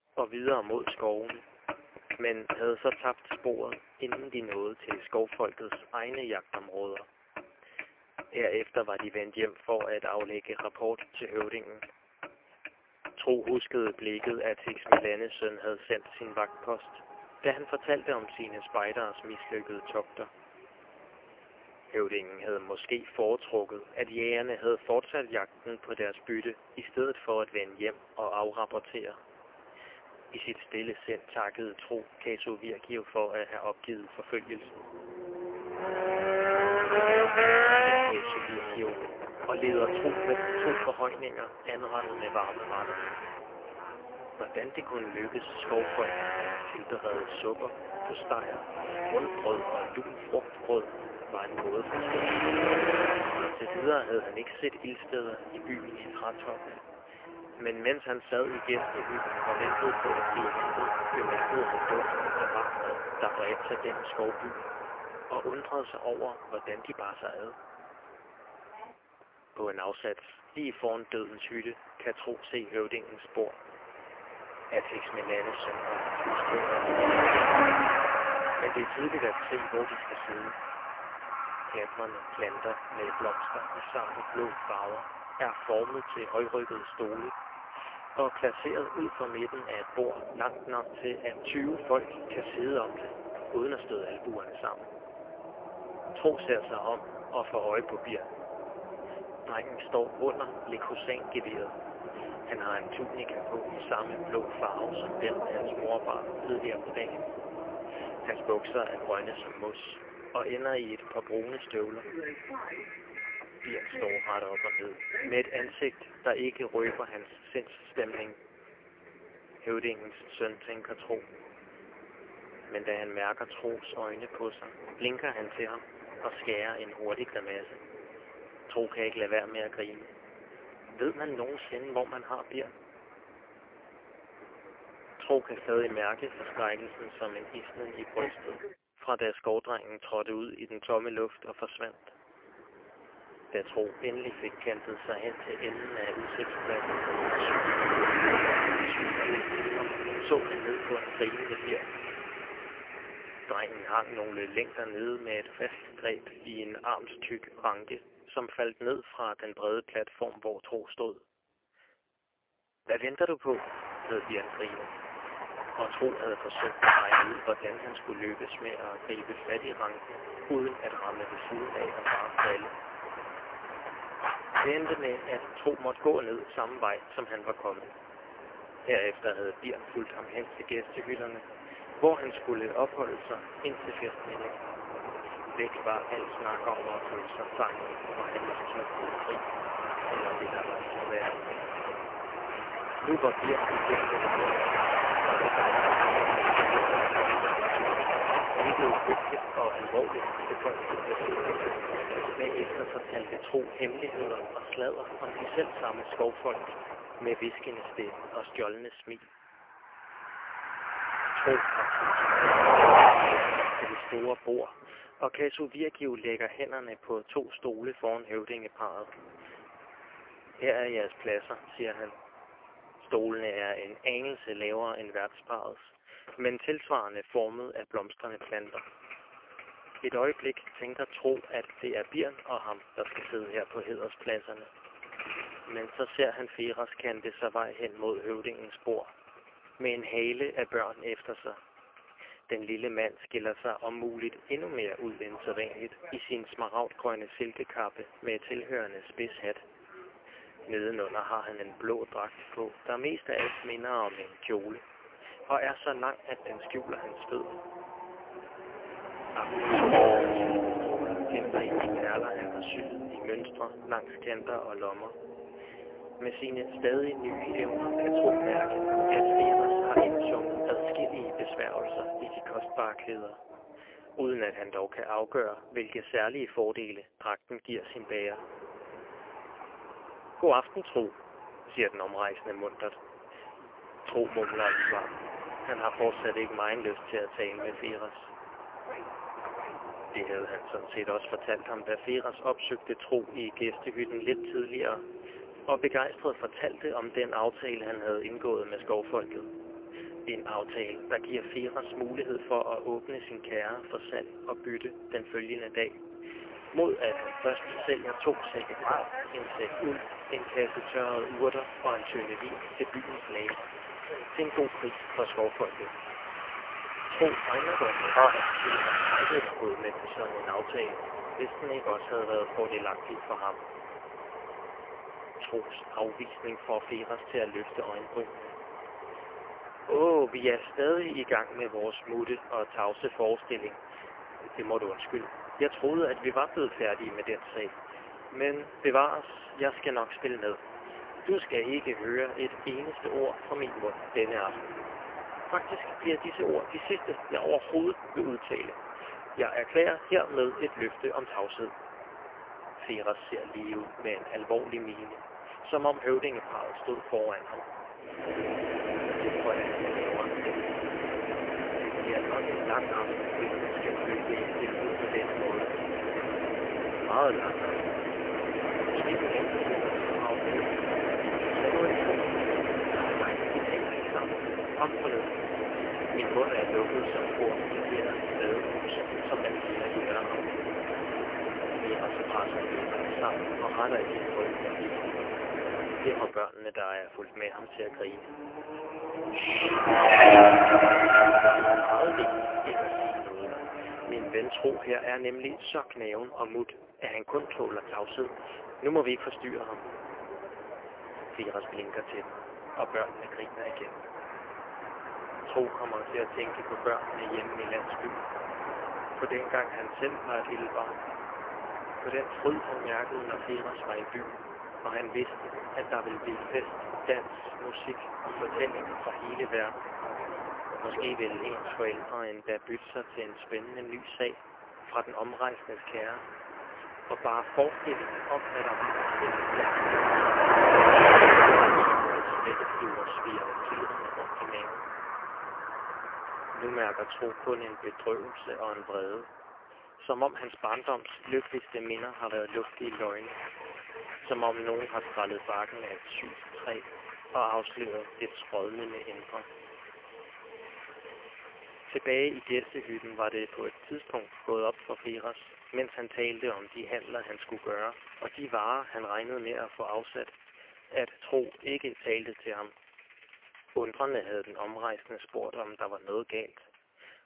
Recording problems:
phone-call audio; poor line; nothing above 3 kHz
traffic noise; very loud; throughout; 4 dB above the speech

